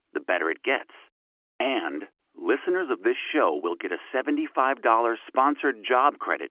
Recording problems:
phone-call audio

